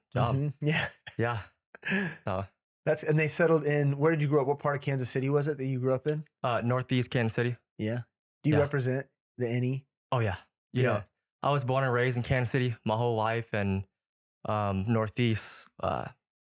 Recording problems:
high frequencies cut off; severe; nothing above 4 kHz

